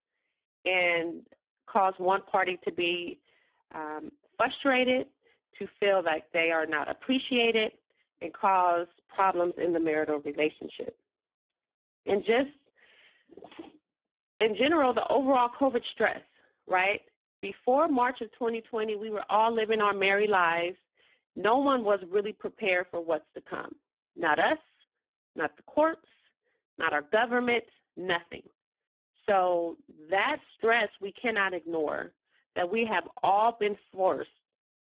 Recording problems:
phone-call audio; poor line

